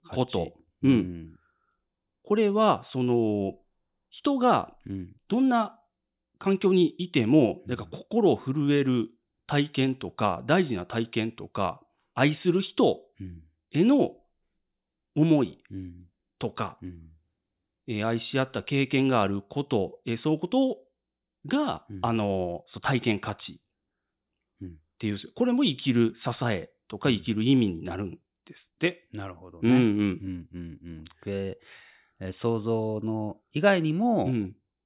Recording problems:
high frequencies cut off; severe; nothing above 4 kHz

